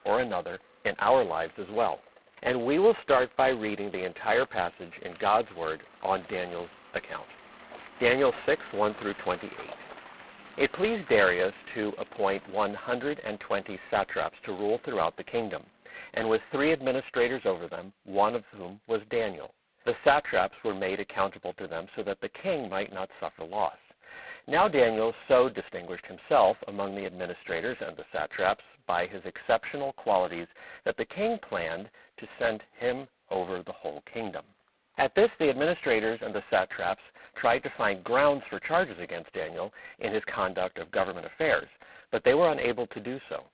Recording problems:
phone-call audio; poor line; nothing above 4 kHz
traffic noise; faint; throughout; 20 dB below the speech

